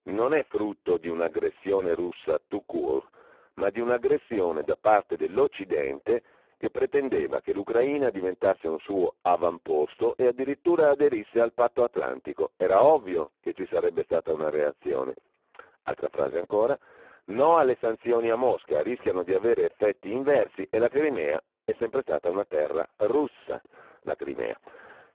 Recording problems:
phone-call audio; poor line; nothing above 3.5 kHz

